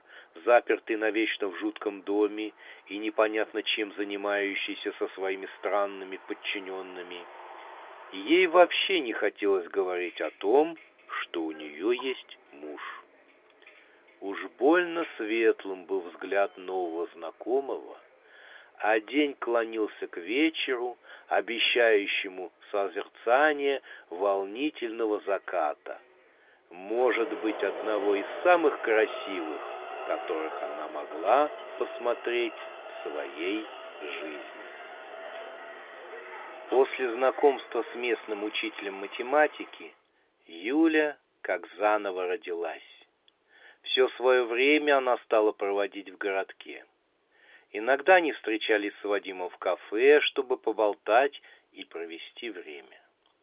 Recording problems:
phone-call audio; nothing above 3.5 kHz
traffic noise; noticeable; until 40 s; 15 dB below the speech

